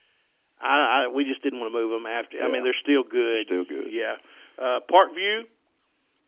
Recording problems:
phone-call audio; nothing above 3.5 kHz

